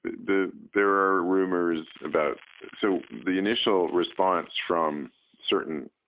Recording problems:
phone-call audio; poor line; nothing above 3.5 kHz
crackling; faint; from 2 to 4.5 s; 25 dB below the speech

